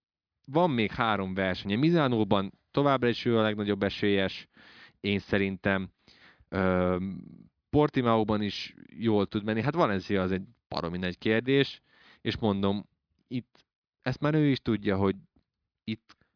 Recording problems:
high frequencies cut off; noticeable; nothing above 5.5 kHz

